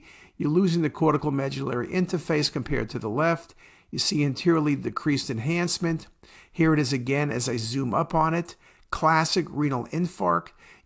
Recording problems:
high frequencies cut off; noticeable; nothing above 8 kHz

